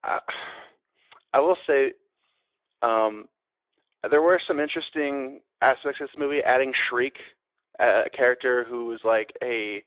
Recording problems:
phone-call audio

